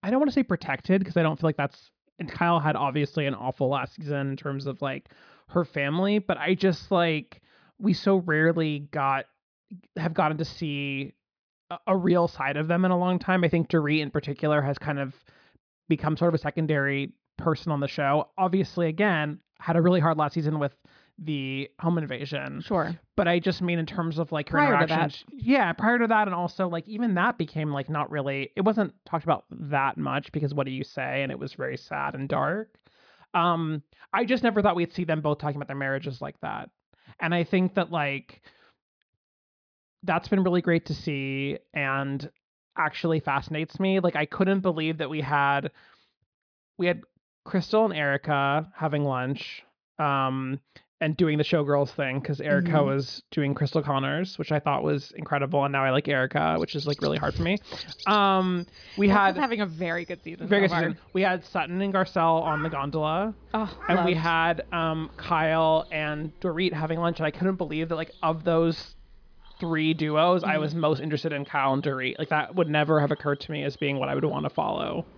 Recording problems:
high frequencies cut off; noticeable; nothing above 5.5 kHz
animal sounds; noticeable; from 57 s on; 15 dB below the speech

